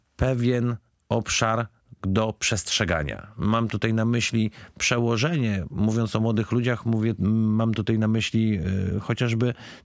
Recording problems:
high frequencies cut off; noticeable; nothing above 8 kHz

